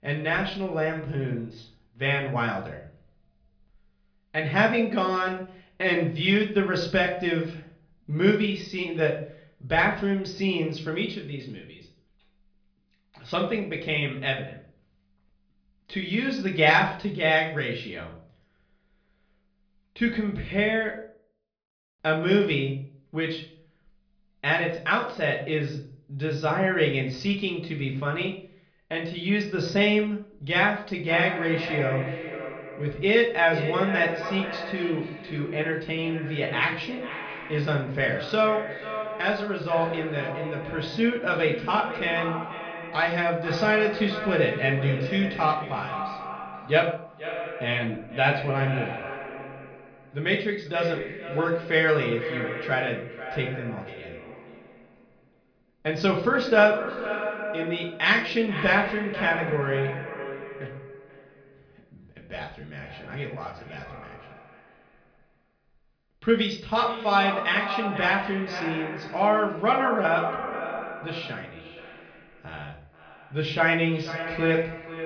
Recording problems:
echo of what is said; strong; from 31 s on; 490 ms later, 9 dB below the speech
off-mic speech; far
high frequencies cut off; noticeable; nothing above 5.5 kHz
room echo; slight; dies away in 0.4 s

